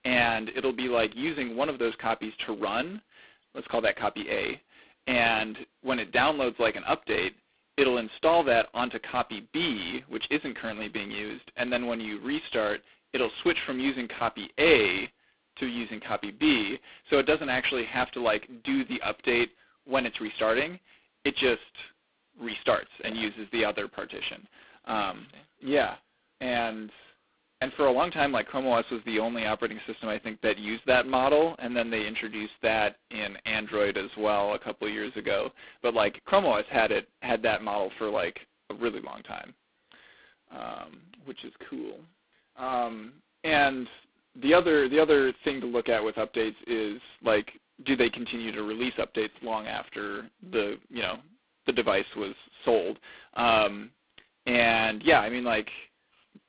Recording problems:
phone-call audio; poor line; nothing above 4 kHz

